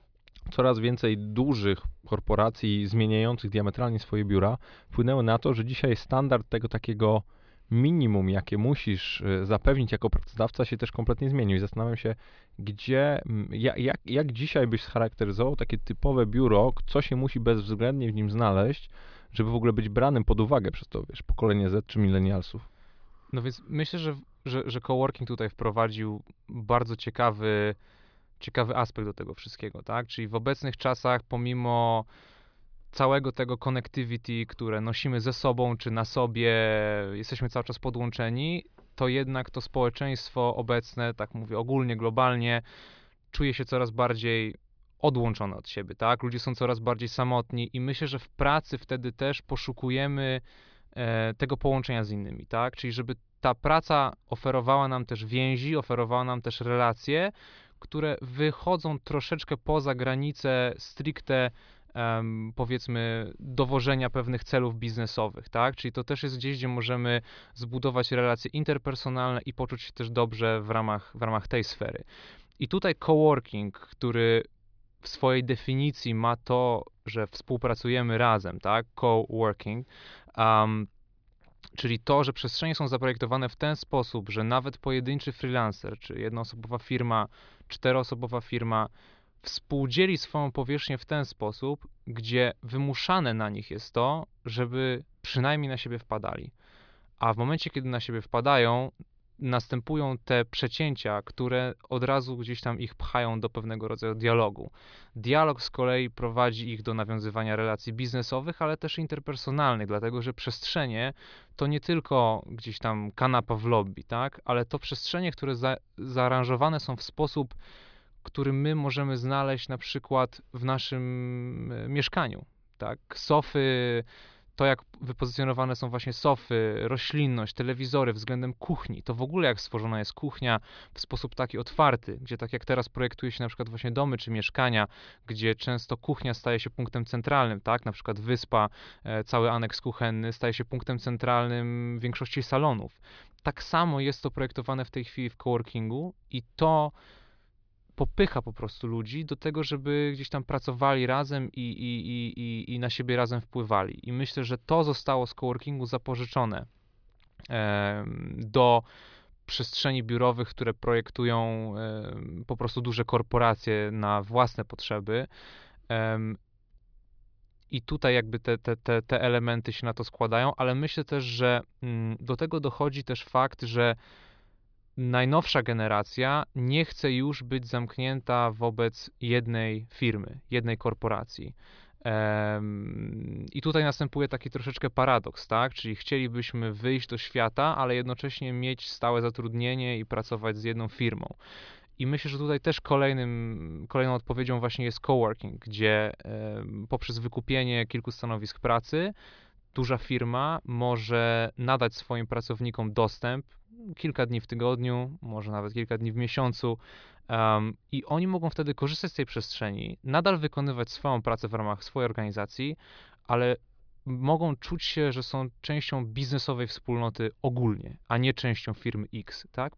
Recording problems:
high frequencies cut off; noticeable; nothing above 5.5 kHz

